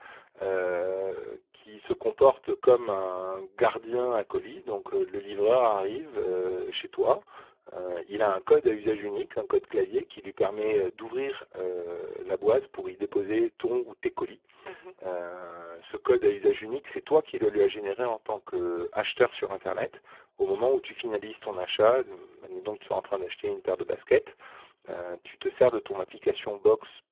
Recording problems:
phone-call audio; poor line

